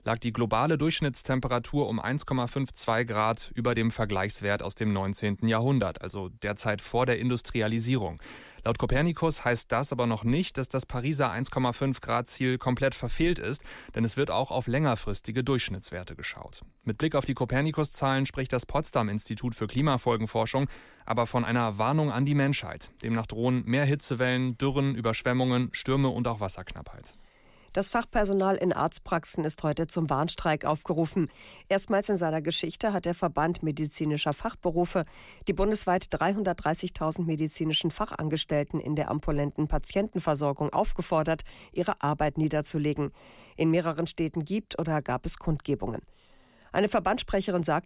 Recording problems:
high frequencies cut off; severe; nothing above 4 kHz

